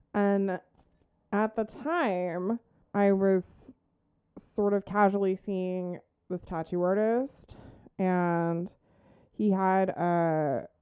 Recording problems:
high frequencies cut off; severe; nothing above 4 kHz
muffled; very slightly; fading above 1.5 kHz
jangling keys; very faint; at 0.5 s; peak 40 dB below the speech

